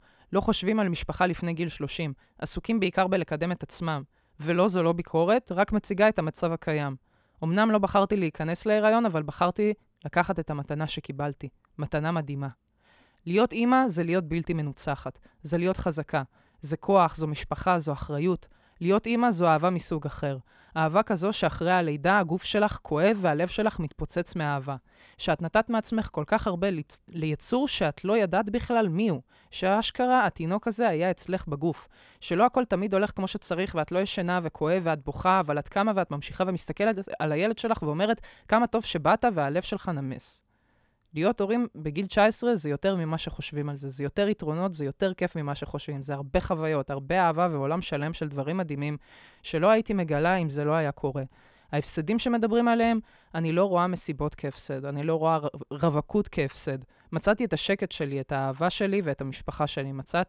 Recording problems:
high frequencies cut off; severe; nothing above 4 kHz

